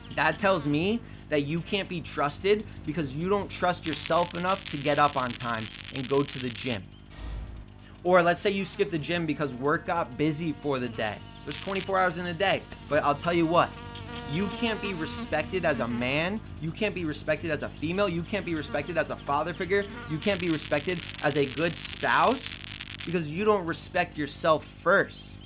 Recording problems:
high frequencies cut off; severe; nothing above 4 kHz
electrical hum; noticeable; throughout; 50 Hz, 20 dB below the speech
crackling; noticeable; from 4 to 7 s, at 12 s and from 20 to 23 s; 10 dB below the speech
door banging; faint; at 7 s; peak 15 dB below the speech

